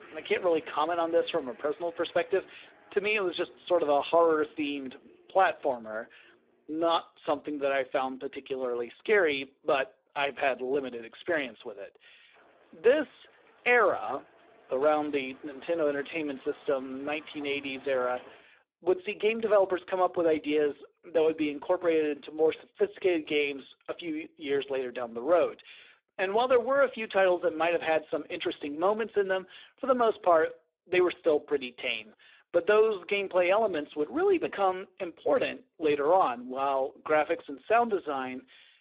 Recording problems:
phone-call audio; poor line
traffic noise; faint; until 18 s; 25 dB below the speech

